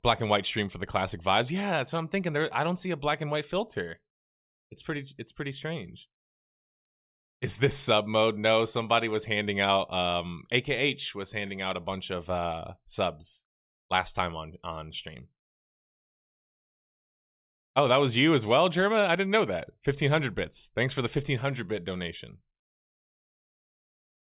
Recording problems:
high frequencies cut off; severe; nothing above 4 kHz

